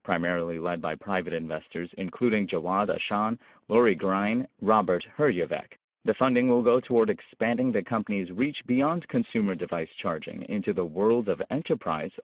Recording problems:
phone-call audio

